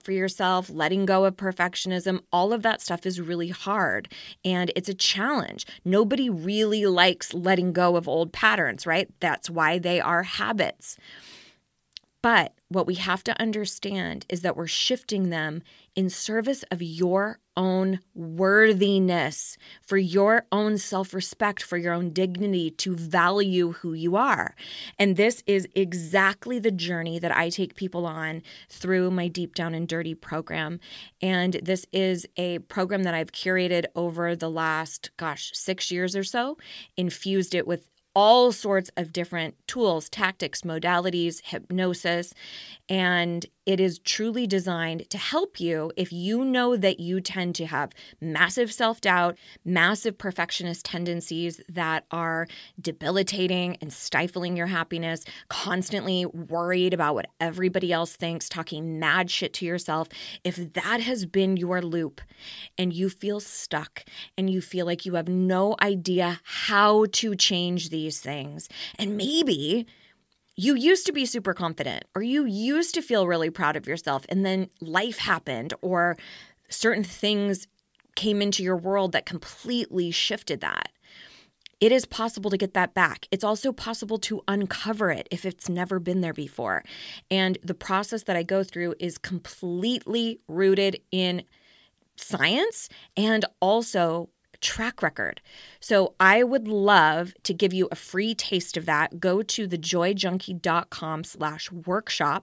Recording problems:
high frequencies cut off; noticeable; nothing above 8 kHz

